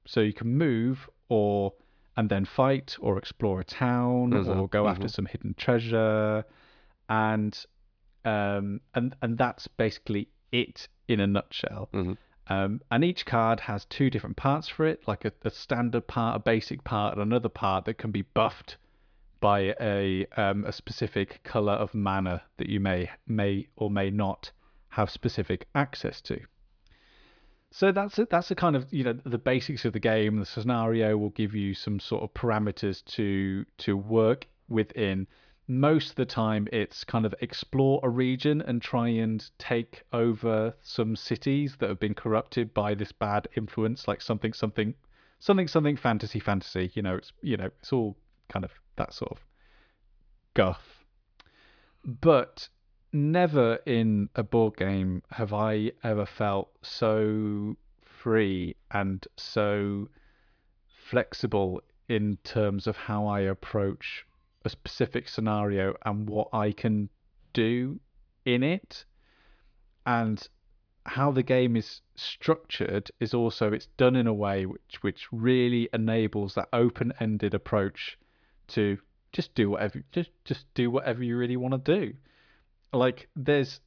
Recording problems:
high frequencies cut off; noticeable; nothing above 5.5 kHz

